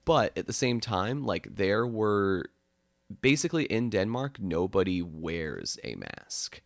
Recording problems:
high frequencies cut off; noticeable; nothing above 8 kHz

